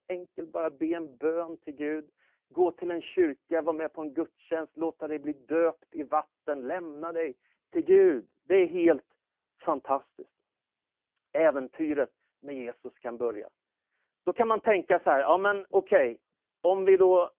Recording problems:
phone-call audio; nothing above 3 kHz

